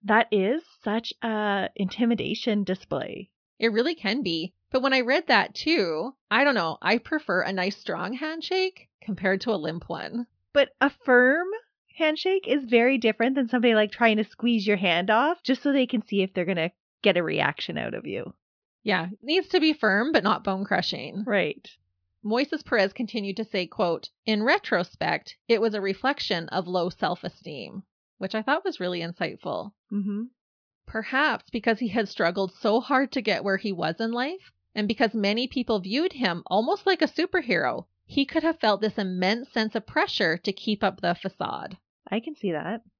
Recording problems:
high frequencies cut off; noticeable; nothing above 5.5 kHz

